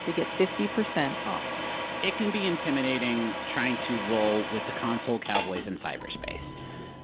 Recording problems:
phone-call audio; nothing above 3.5 kHz
traffic noise; loud; throughout; 4 dB below the speech

